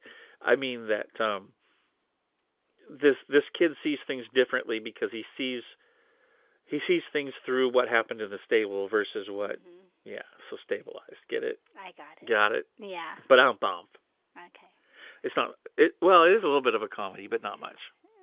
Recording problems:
phone-call audio; nothing above 3.5 kHz

